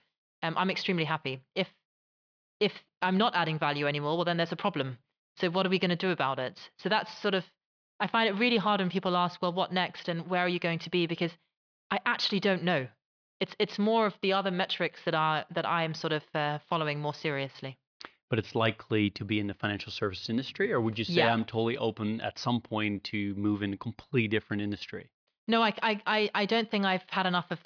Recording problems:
high frequencies cut off; noticeable; nothing above 5.5 kHz

